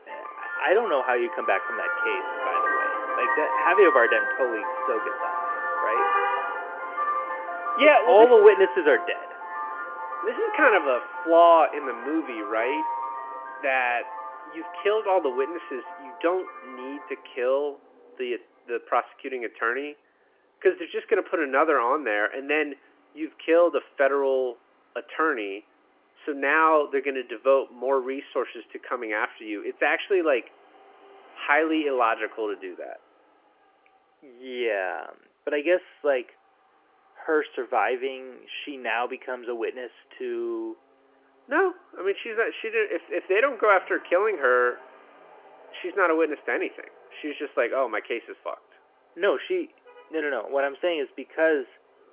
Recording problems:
phone-call audio
traffic noise; loud; throughout; 5 dB below the speech

